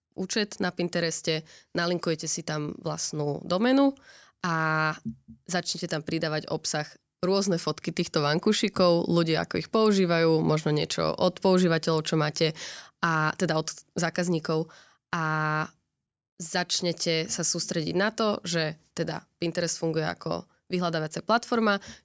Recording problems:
high frequencies cut off; noticeable; nothing above 8 kHz

